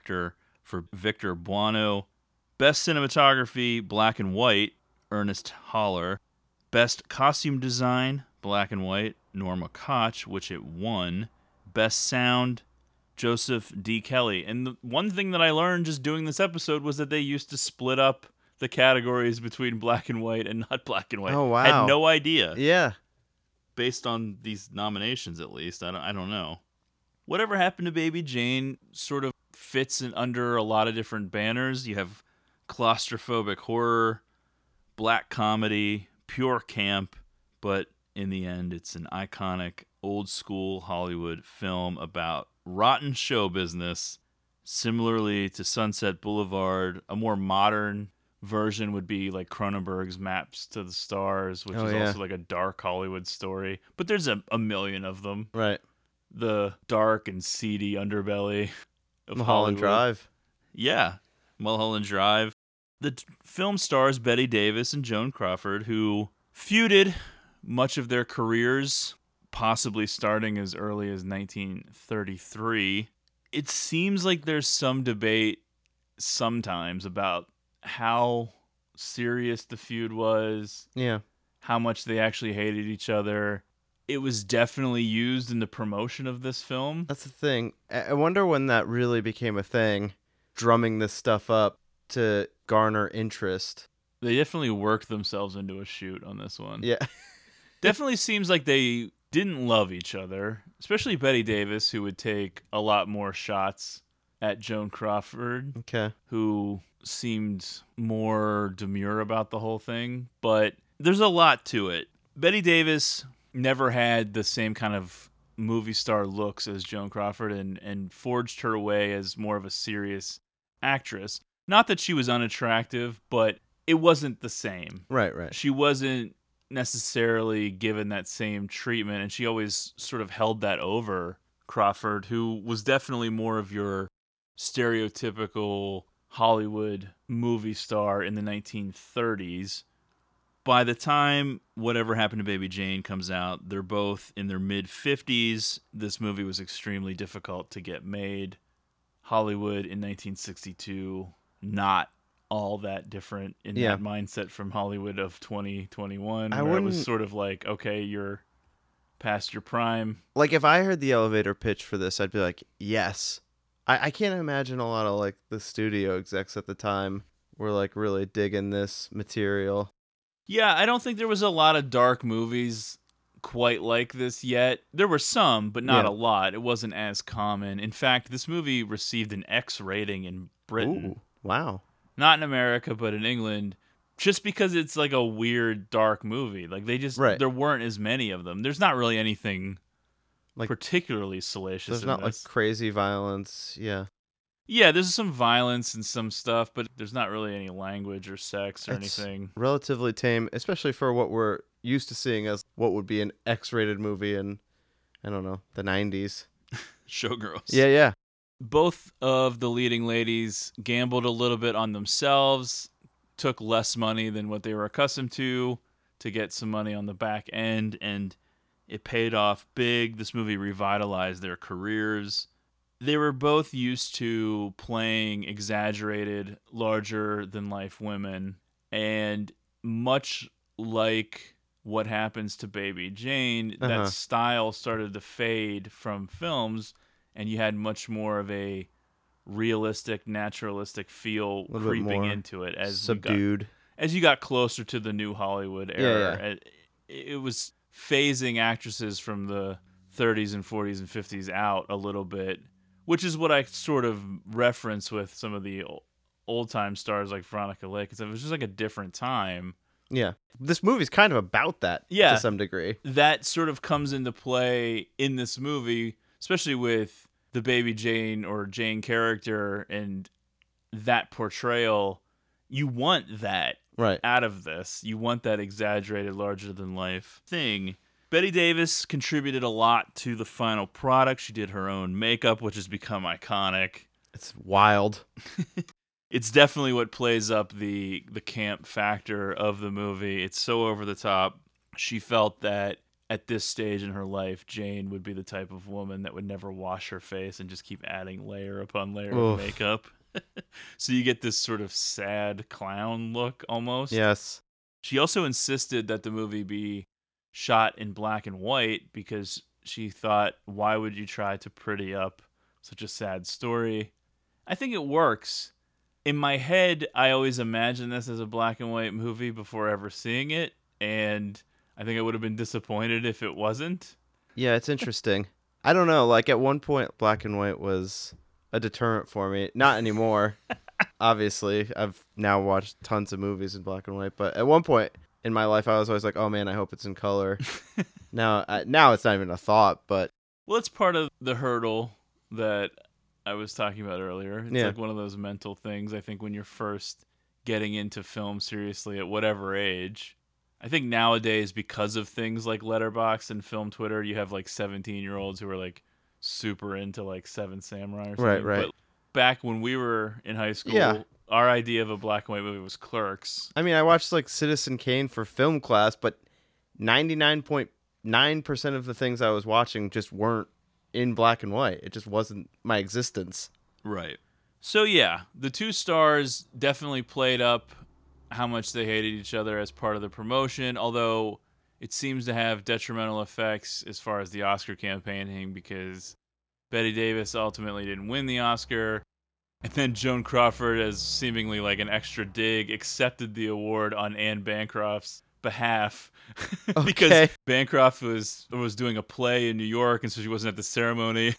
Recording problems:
high frequencies cut off; noticeable; nothing above 8 kHz

